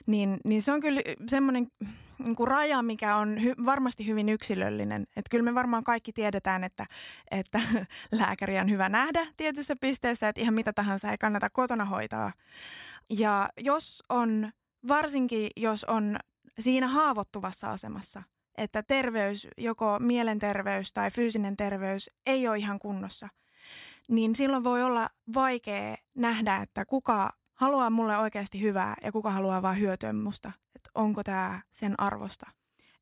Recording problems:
high frequencies cut off; severe; nothing above 4 kHz

